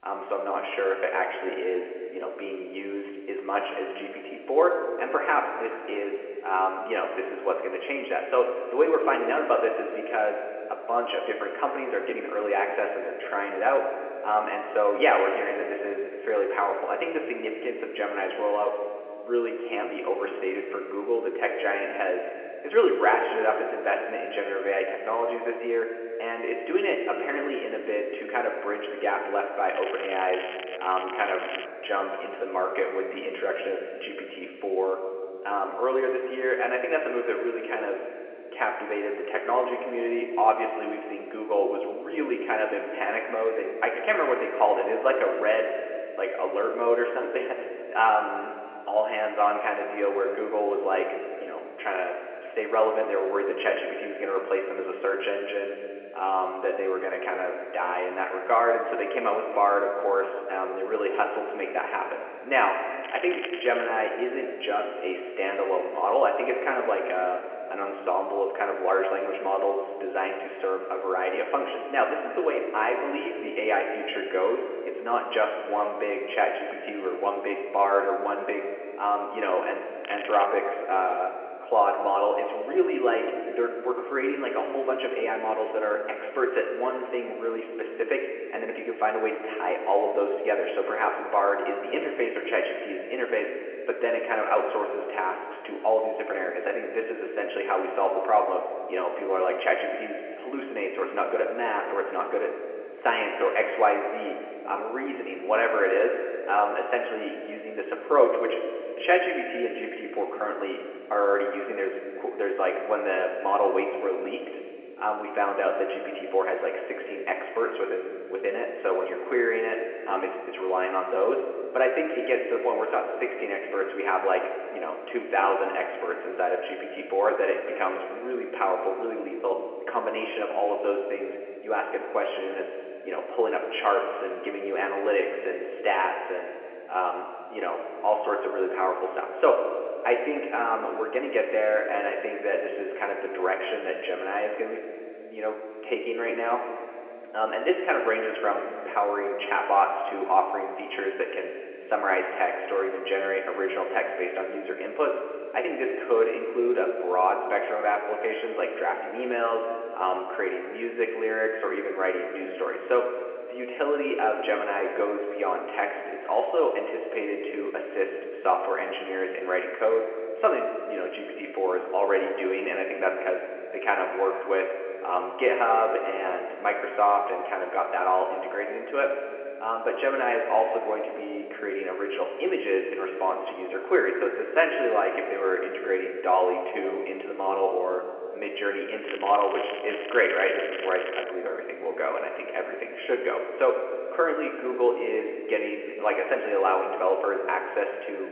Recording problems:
room echo; slight; dies away in 2.2 s
phone-call audio
off-mic speech; somewhat distant
crackling; noticeable; 4 times, first at 30 s; 10 dB below the speech

